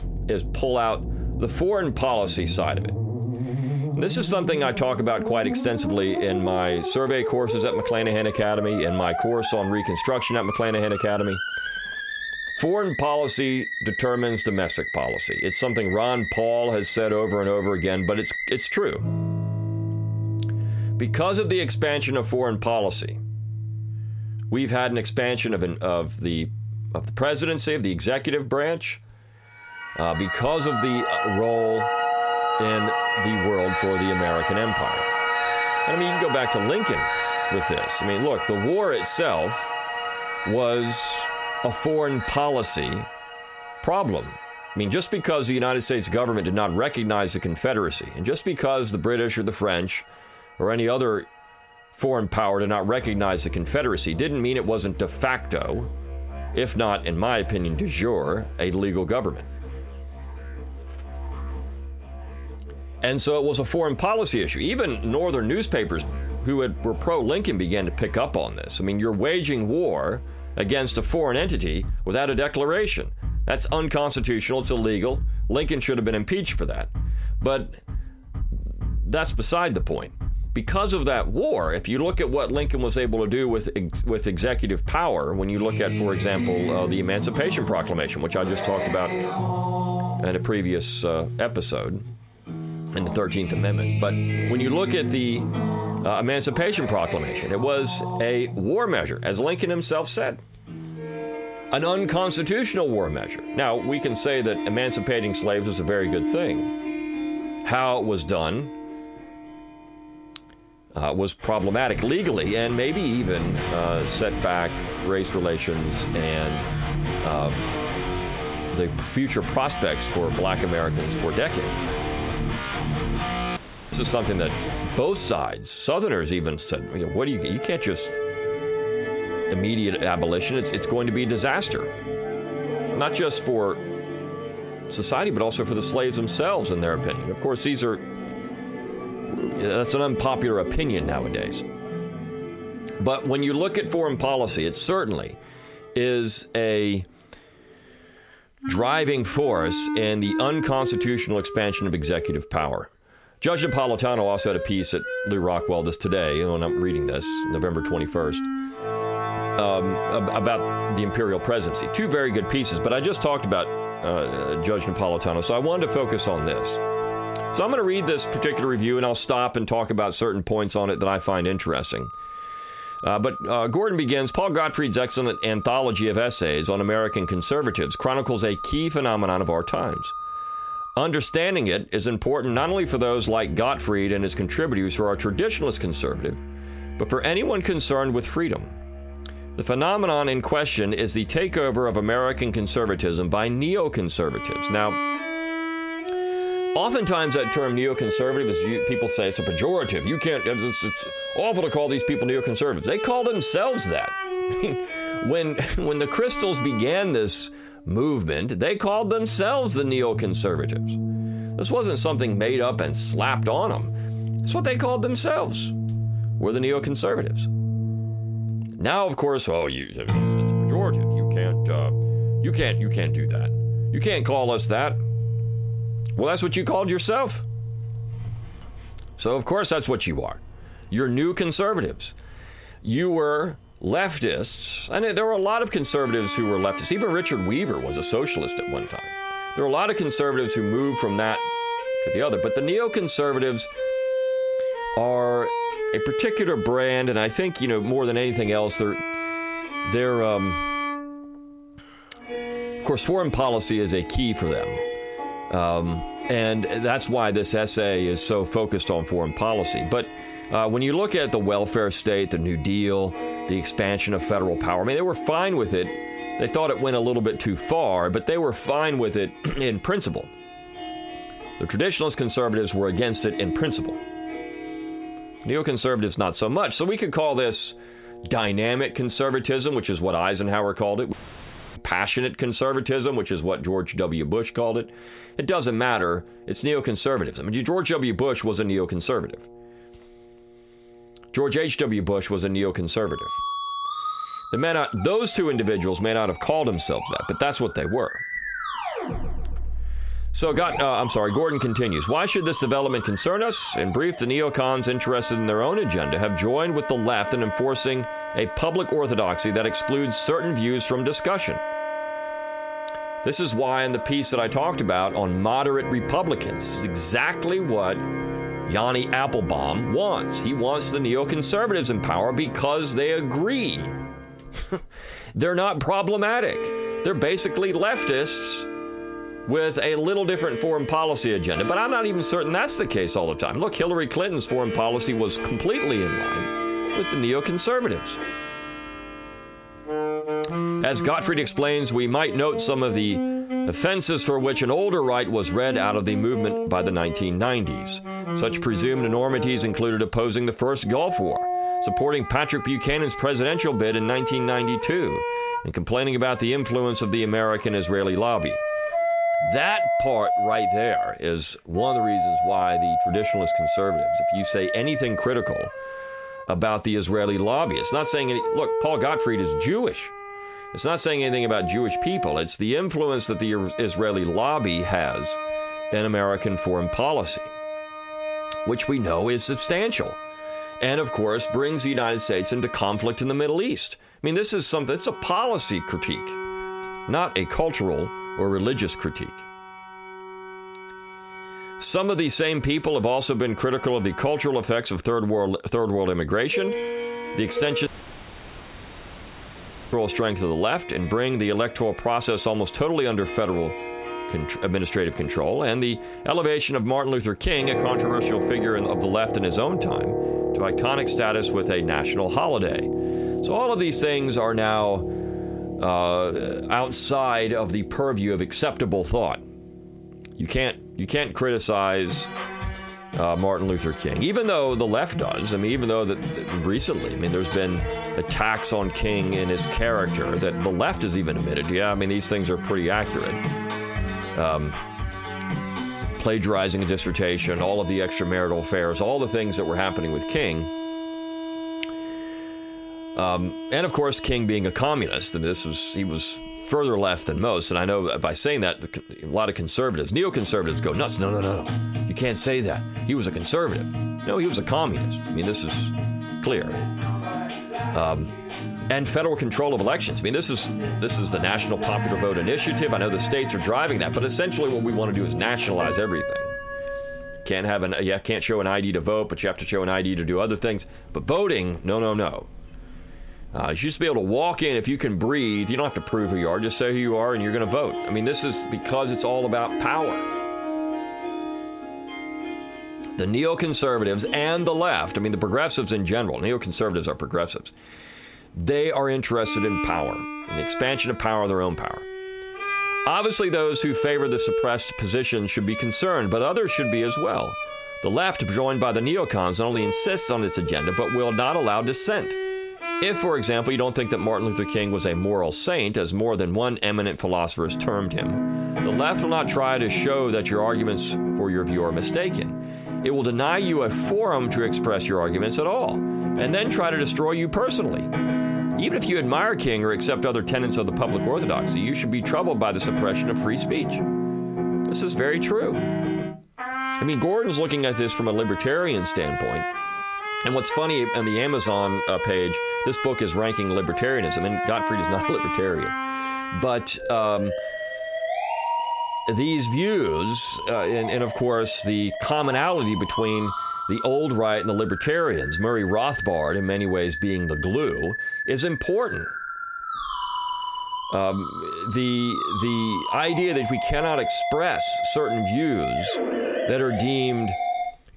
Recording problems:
high frequencies cut off; severe; nothing above 4 kHz
squashed, flat; heavily, background pumping
background music; loud; throughout; 6 dB below the speech
audio cutting out; at 2:04, at 4:41 for 0.5 s and at 6:38 for 2 s

